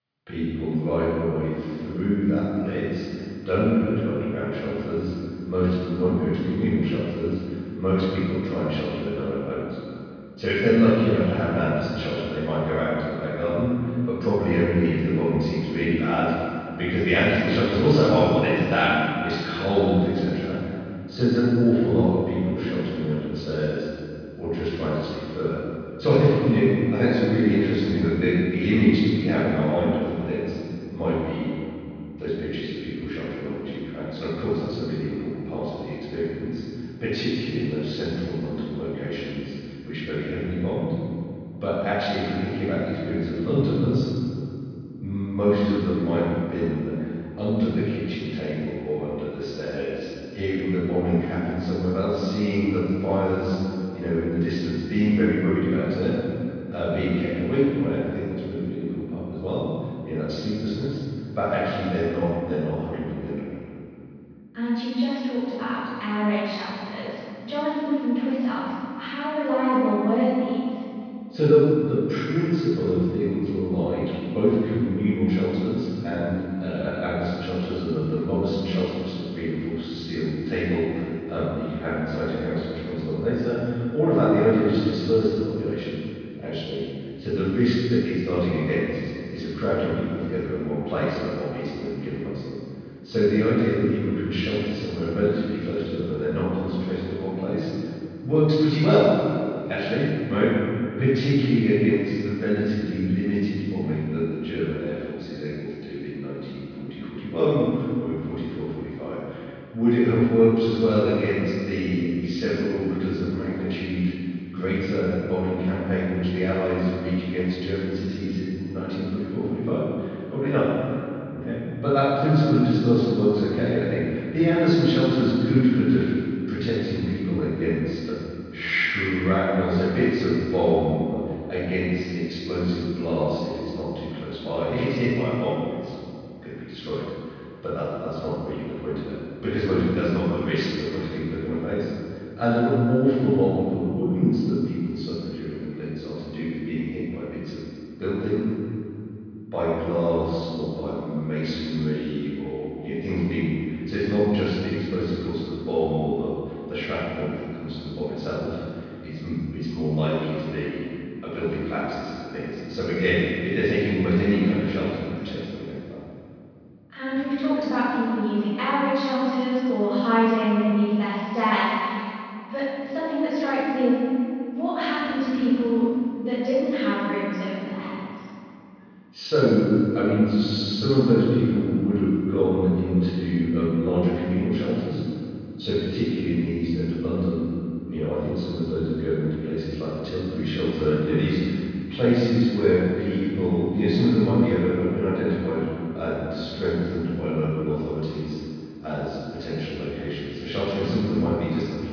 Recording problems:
room echo; strong; dies away in 2.6 s
off-mic speech; far
high frequencies cut off; noticeable; nothing above 5.5 kHz

